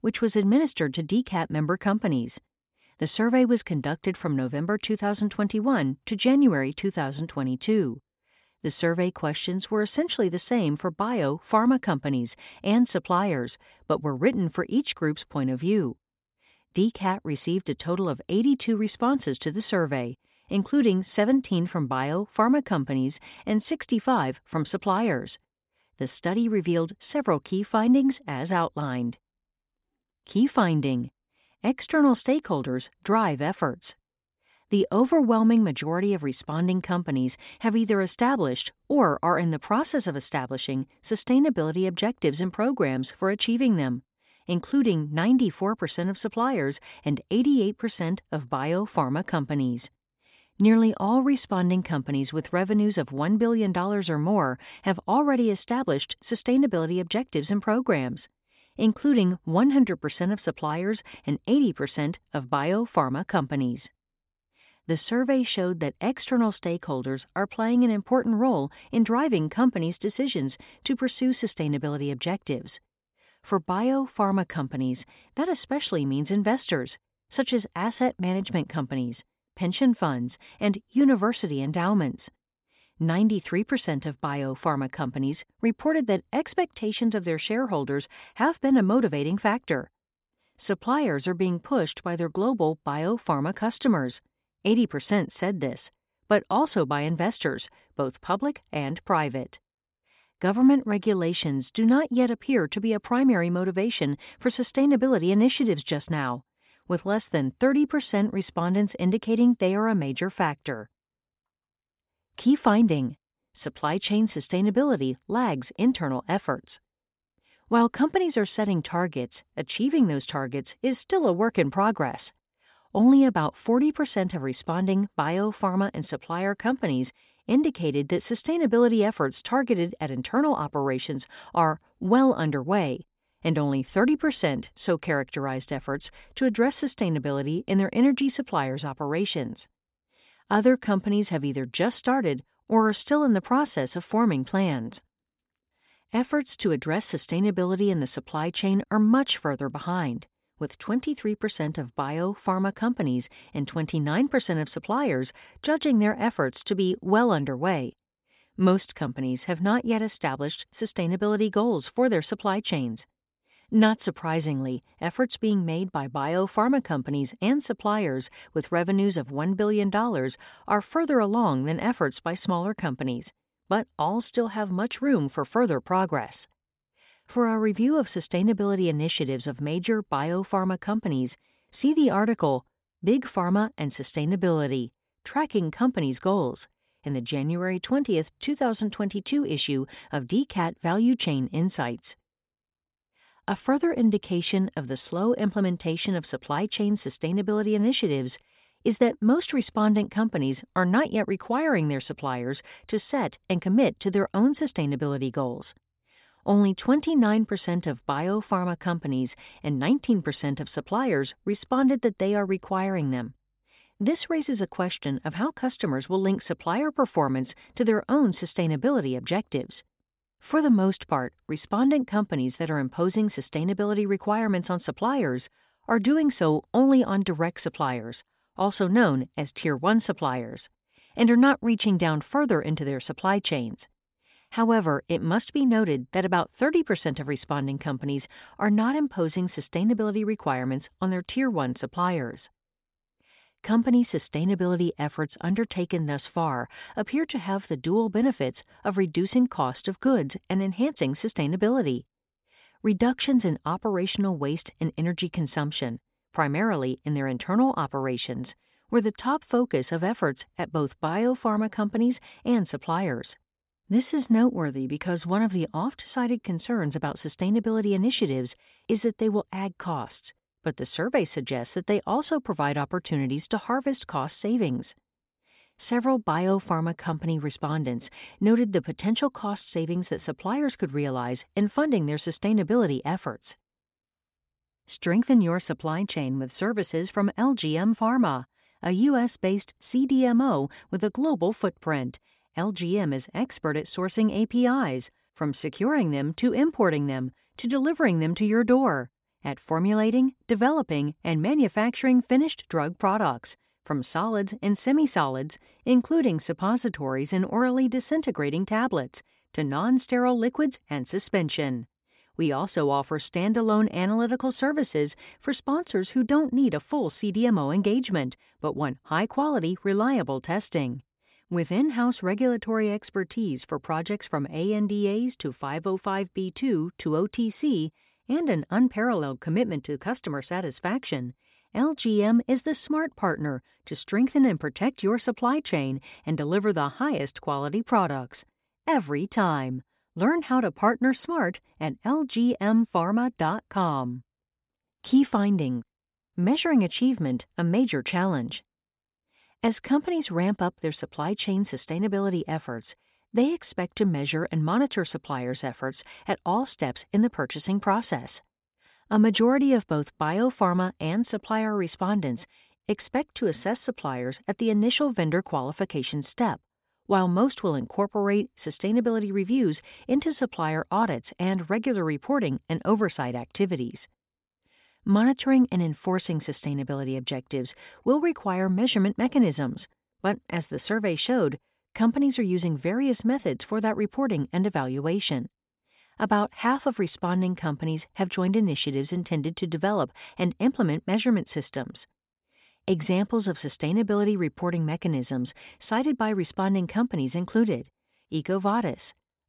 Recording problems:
high frequencies cut off; severe; nothing above 4 kHz

